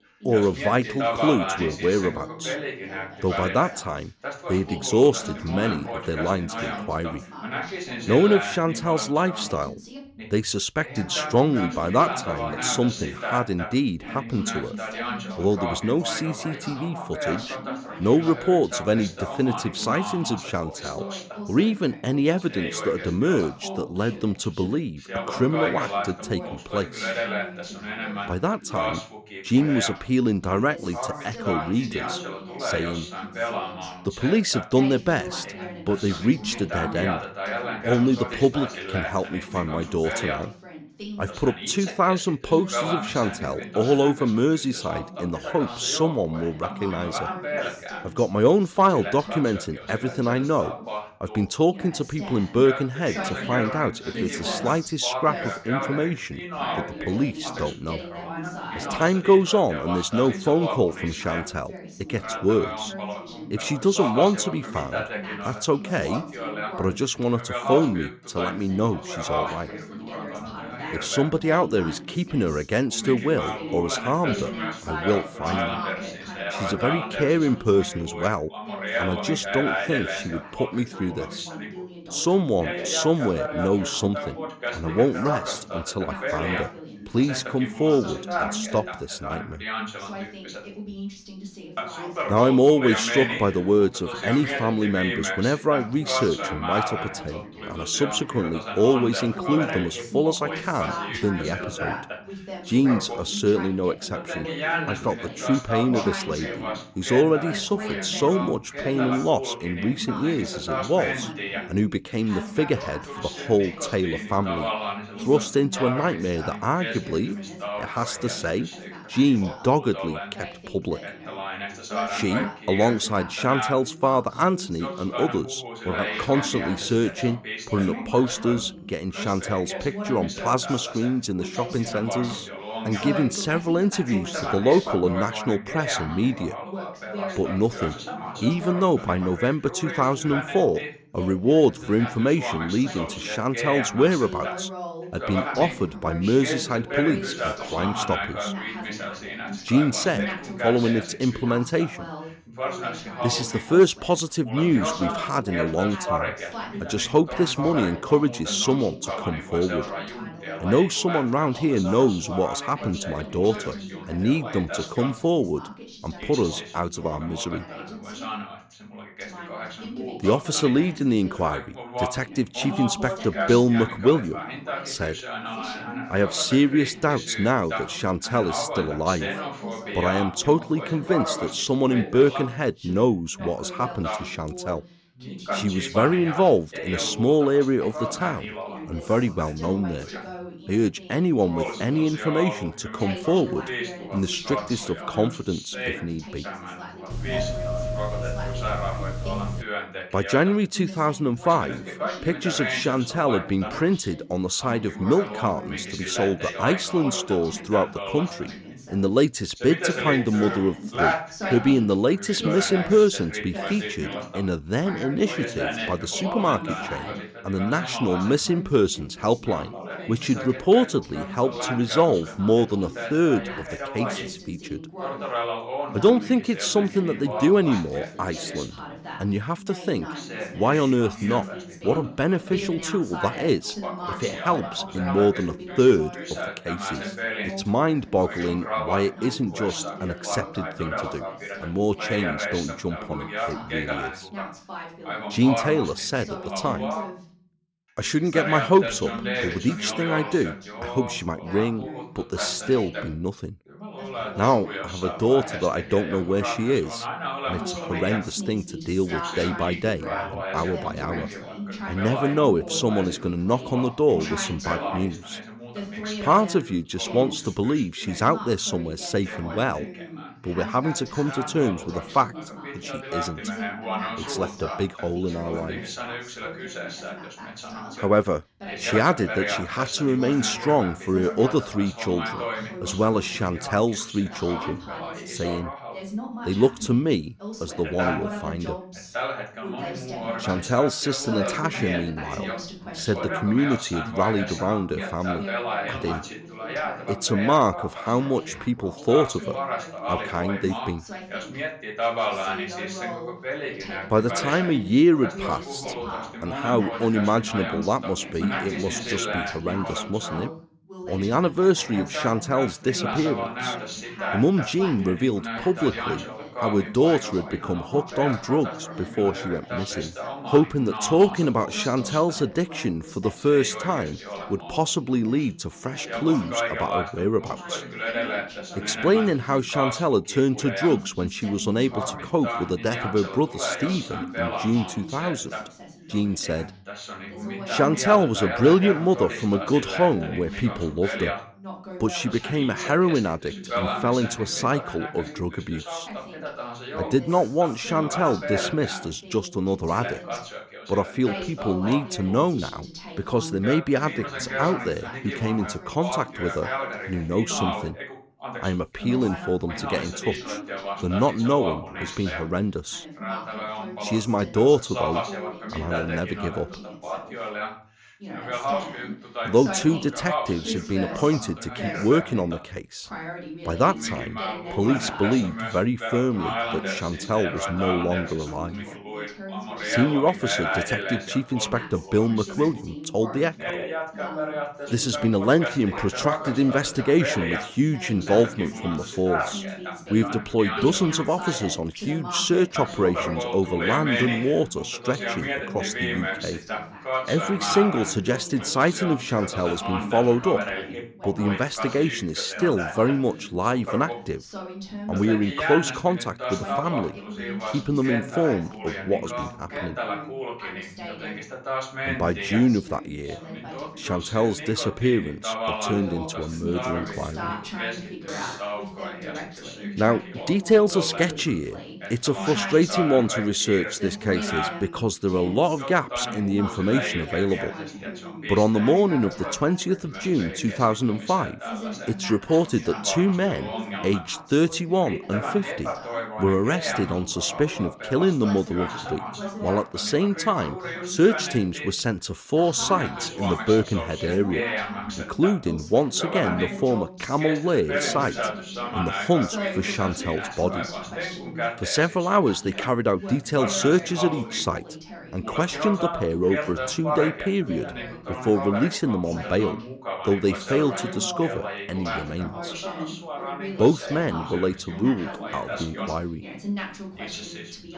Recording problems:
high frequencies cut off; noticeable; nothing above 8 kHz
background chatter; loud; throughout; 2 voices, 8 dB below the speech
doorbell; noticeable; from 3:17 to 3:20; peak 3 dB below the speech
alarm; faint; at 6:58; peak 10 dB below the speech

